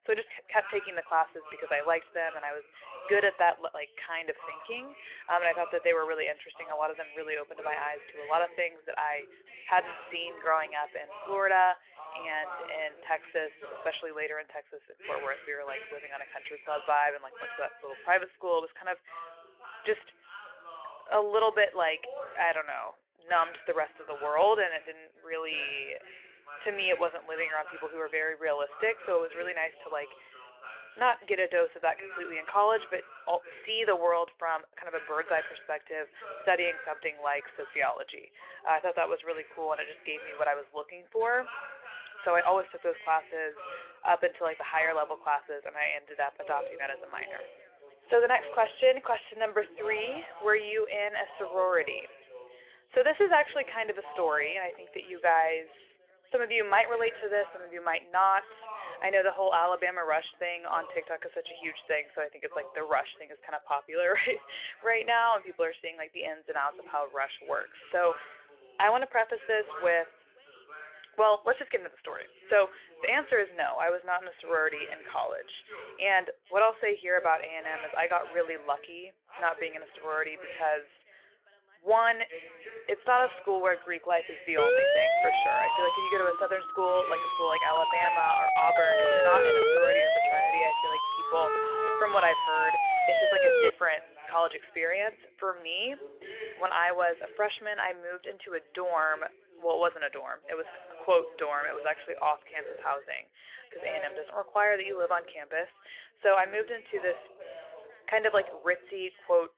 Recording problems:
phone-call audio
background chatter; noticeable; throughout; 2 voices, 15 dB below the speech
siren; loud; from 1:25 to 1:34; peak 7 dB above the speech

